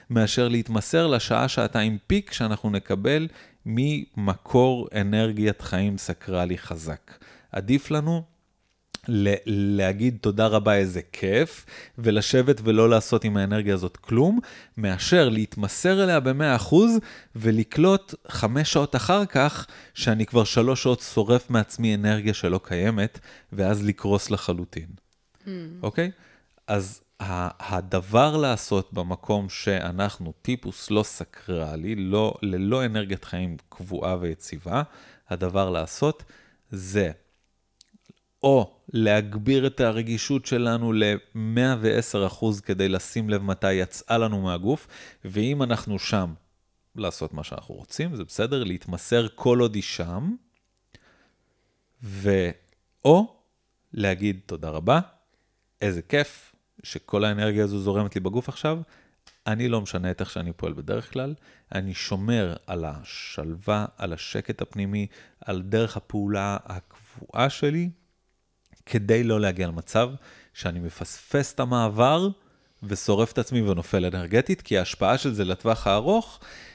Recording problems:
high frequencies cut off; noticeable; nothing above 8 kHz

